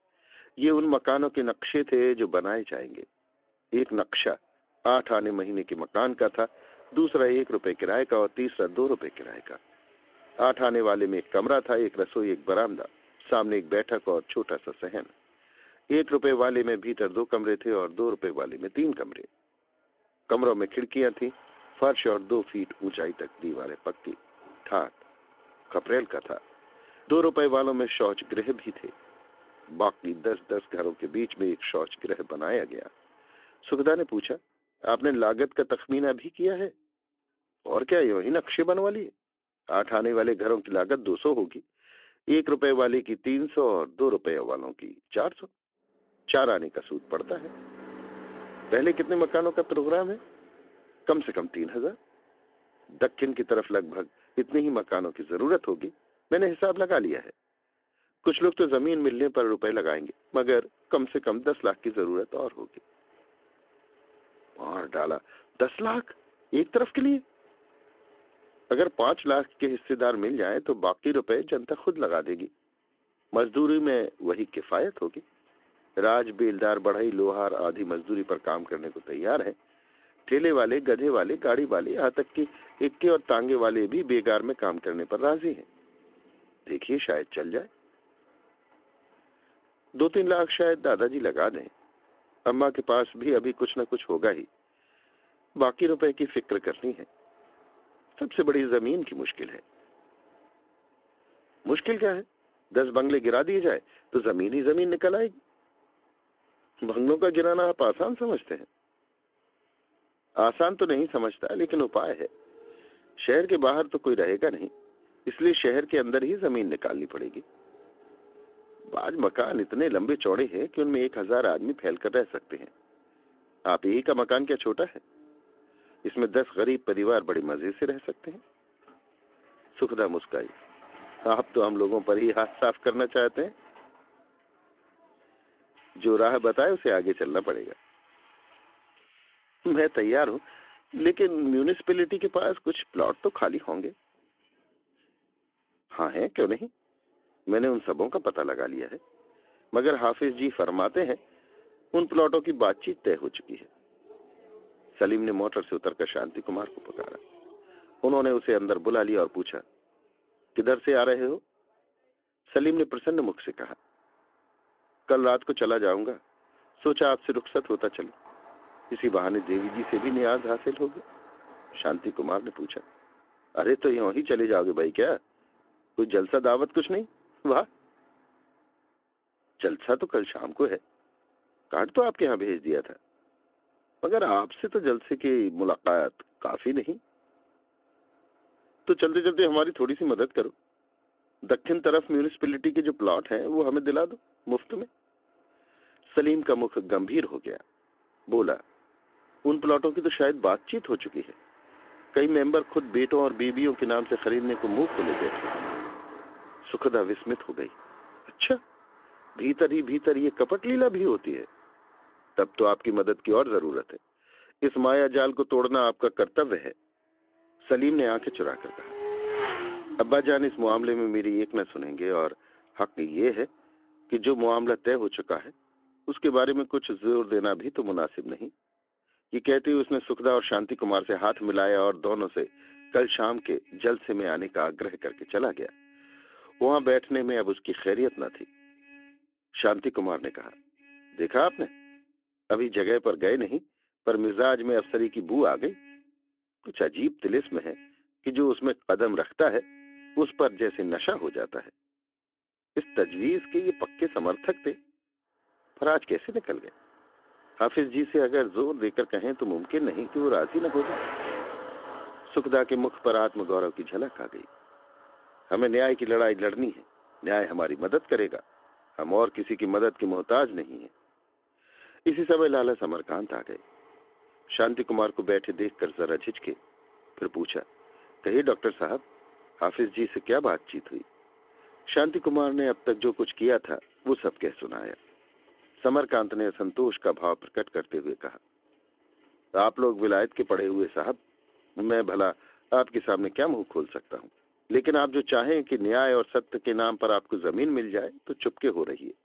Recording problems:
phone-call audio
traffic noise; faint; throughout; 20 dB below the speech

